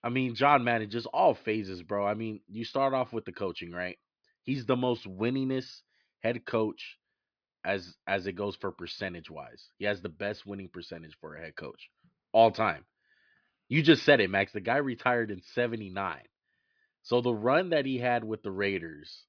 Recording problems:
high frequencies cut off; noticeable; nothing above 5.5 kHz

